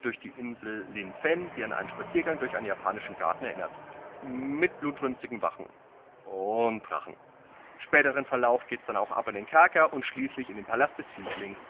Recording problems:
phone-call audio; poor line
traffic noise; noticeable; throughout; 20 dB below the speech

